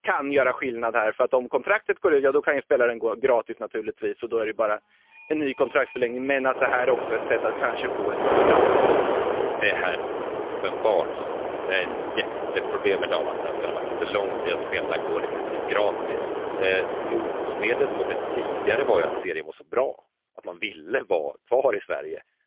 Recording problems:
phone-call audio; poor line; nothing above 3.5 kHz
wind noise on the microphone; heavy; from 6.5 to 19 s; 2 dB below the speech
alarms or sirens; faint; until 8 s; 20 dB below the speech

